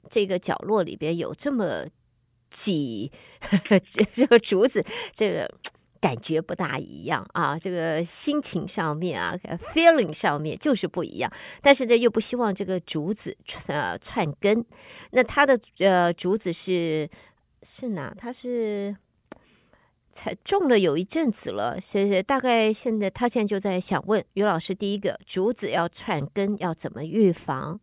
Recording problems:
high frequencies cut off; severe; nothing above 4 kHz

